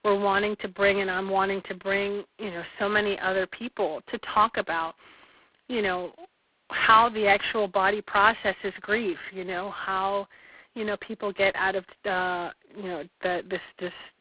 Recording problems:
phone-call audio; poor line; nothing above 4 kHz

